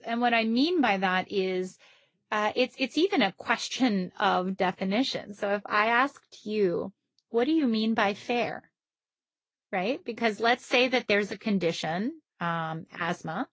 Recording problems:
high frequencies cut off; noticeable; nothing above 7.5 kHz
garbled, watery; slightly

